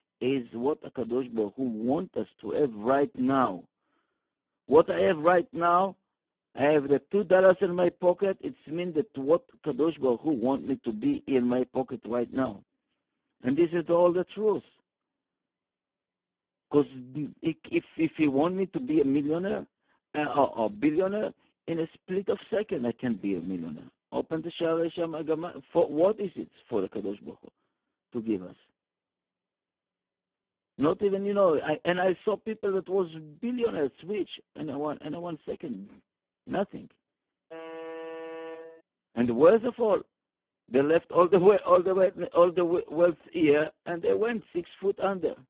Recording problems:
phone-call audio; poor line
alarm; faint; from 38 to 39 s; peak 10 dB below the speech

